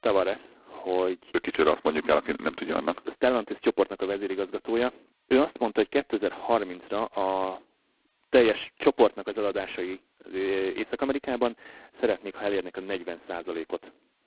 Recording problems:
phone-call audio; poor line; nothing above 4 kHz
muffled; very slightly; fading above 2.5 kHz

